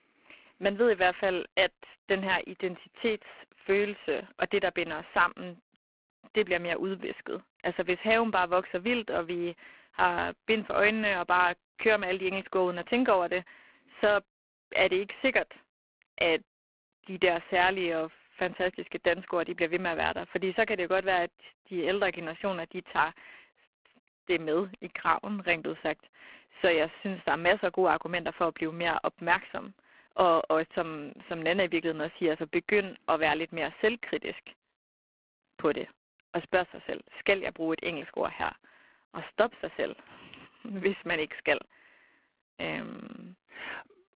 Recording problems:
phone-call audio; poor line

